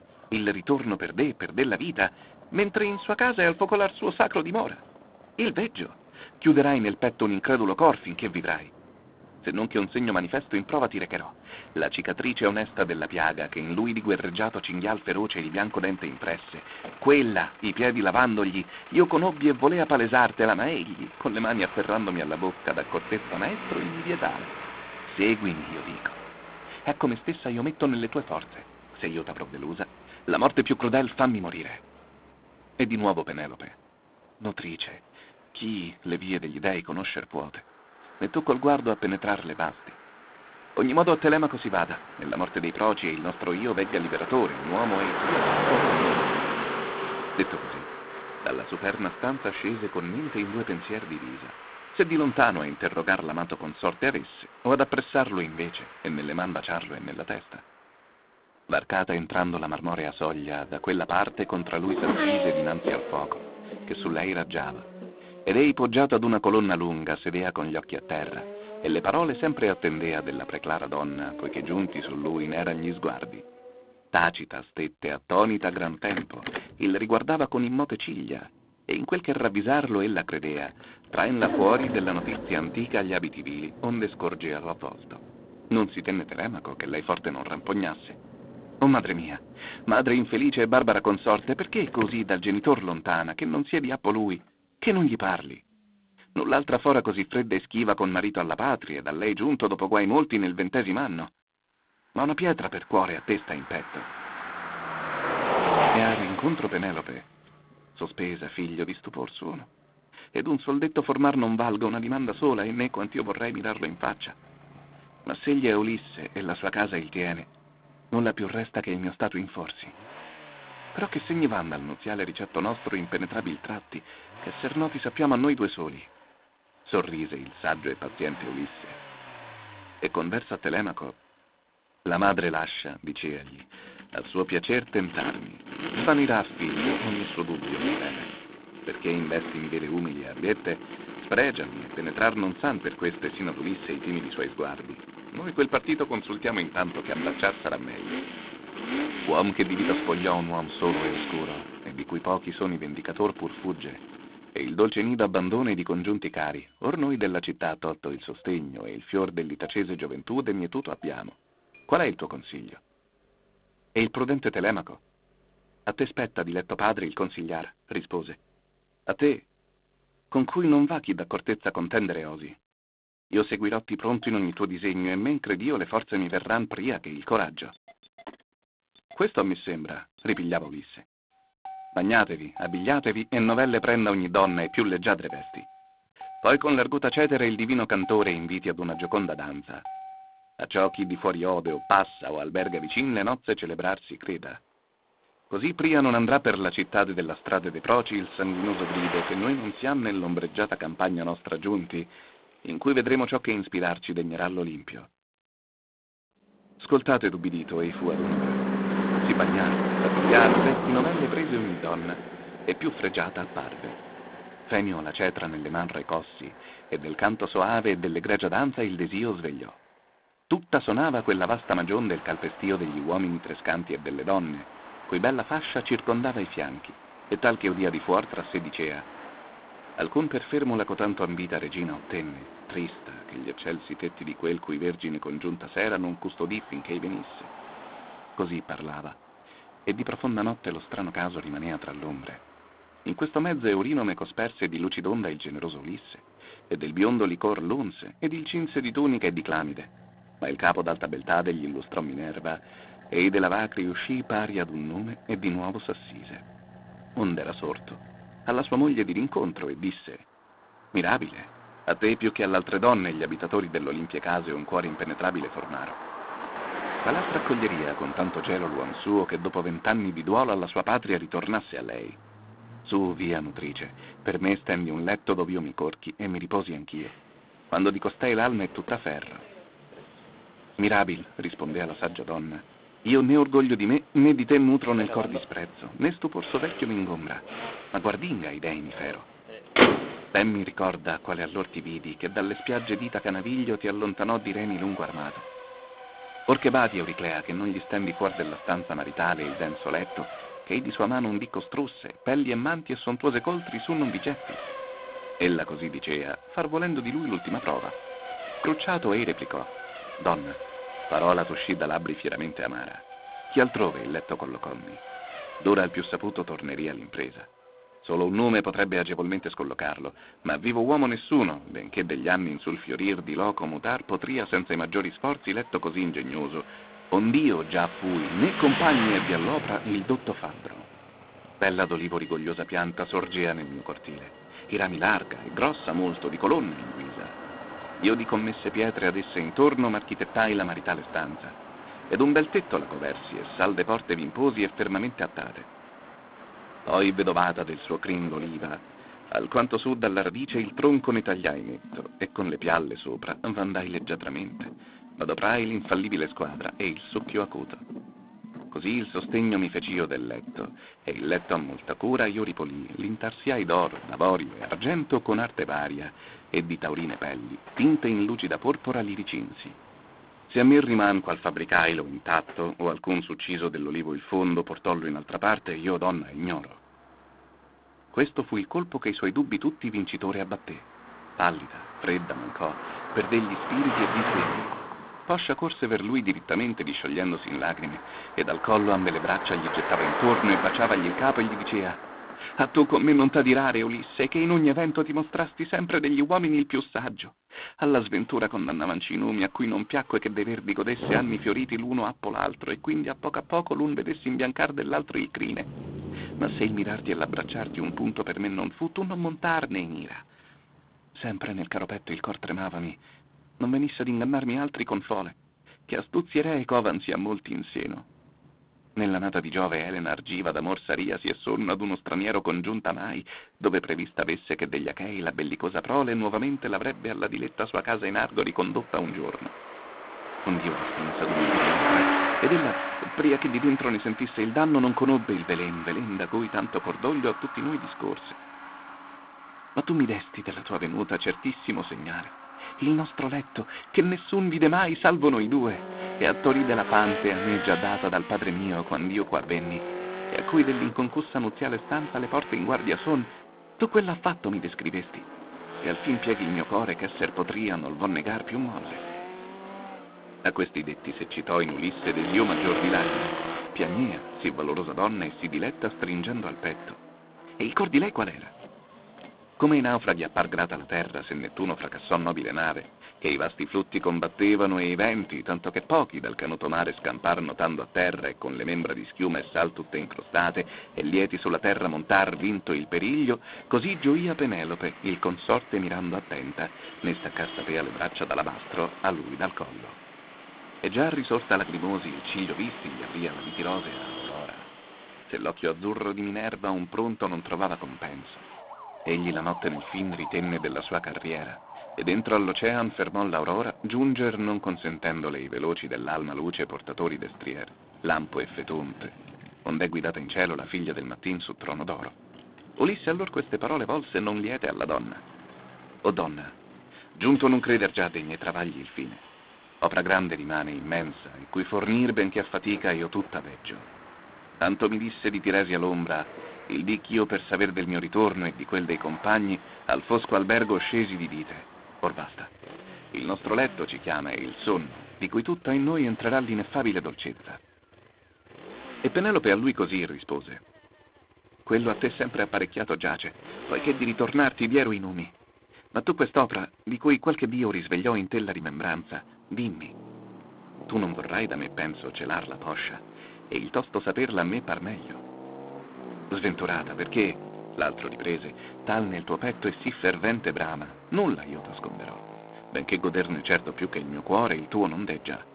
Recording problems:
phone-call audio; poor line; nothing above 4 kHz
traffic noise; loud; throughout; 9 dB below the speech

